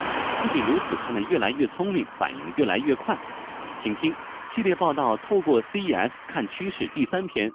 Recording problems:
phone-call audio; poor line; nothing above 3 kHz
traffic noise; loud; throughout; 9 dB below the speech

